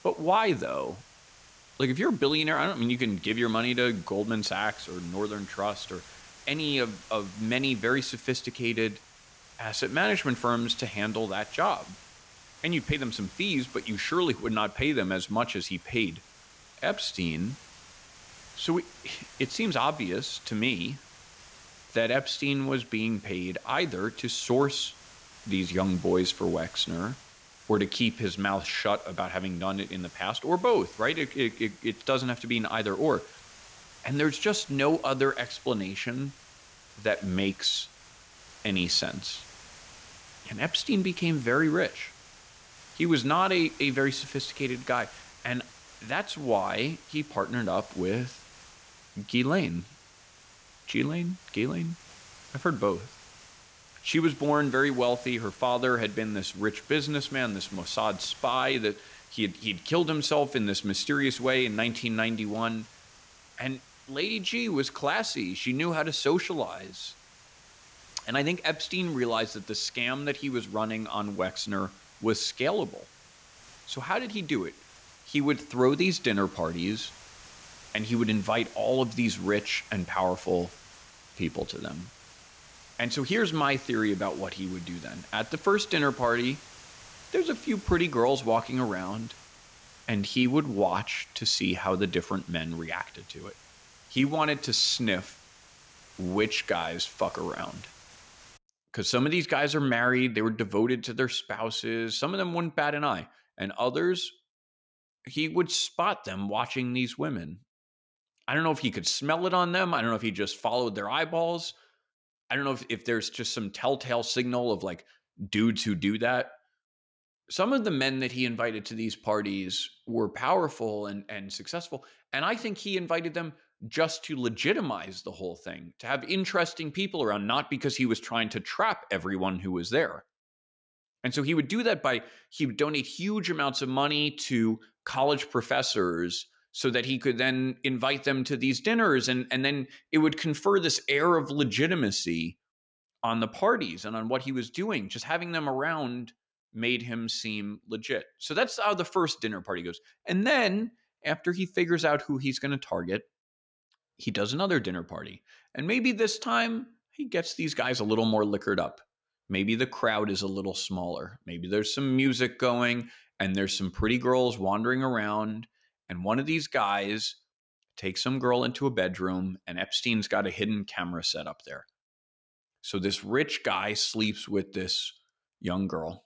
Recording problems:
high frequencies cut off; noticeable; nothing above 8 kHz
hiss; faint; until 1:39; 20 dB below the speech

